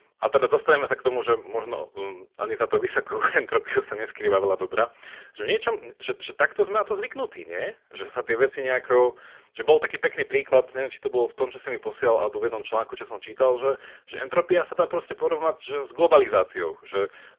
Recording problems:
phone-call audio; poor line; nothing above 3.5 kHz

